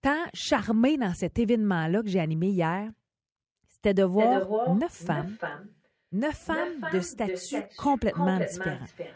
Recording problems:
echo of what is said; strong; from 3.5 s on; 330 ms later, 6 dB below the speech
high frequencies cut off; noticeable; nothing above 8 kHz

